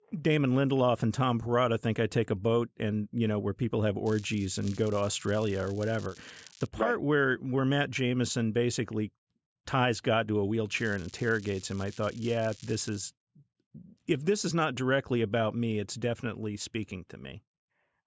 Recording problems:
high frequencies cut off; noticeable; nothing above 8 kHz
crackling; faint; from 4 to 6.5 s and from 11 to 13 s; 20 dB below the speech

